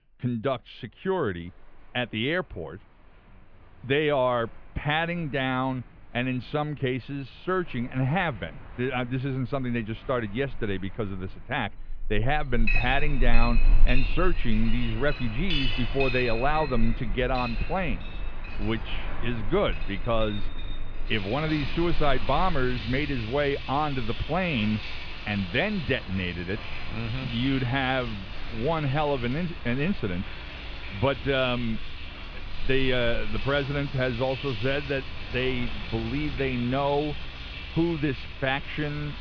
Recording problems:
muffled; very; fading above 3 kHz
high frequencies cut off; slight; nothing above 5.5 kHz
household noises; loud; from 12 s on; 7 dB below the speech
animal sounds; noticeable; throughout; 15 dB below the speech

